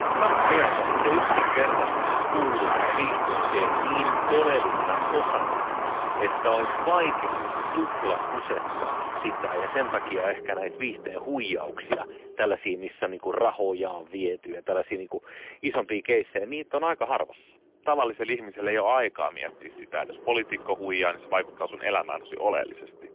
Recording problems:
phone-call audio; poor line; nothing above 3 kHz
traffic noise; very loud; throughout; 2 dB above the speech

